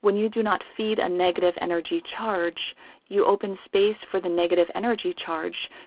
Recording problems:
phone-call audio; poor line

